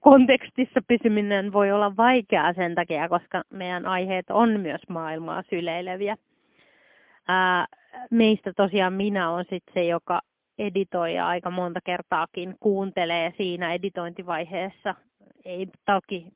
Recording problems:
phone-call audio; poor line; nothing above 3.5 kHz

